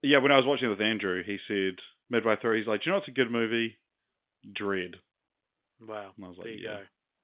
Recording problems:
phone-call audio; nothing above 3.5 kHz

